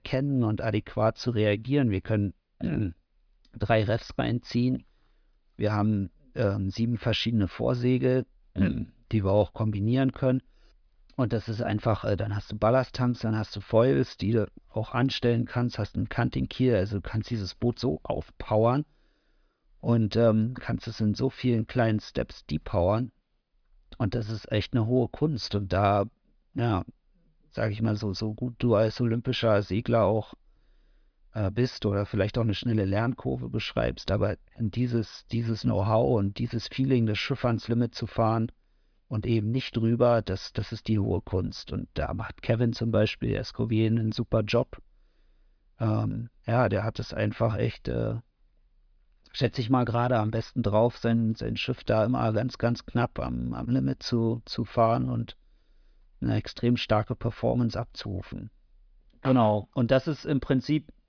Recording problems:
high frequencies cut off; noticeable; nothing above 5.5 kHz

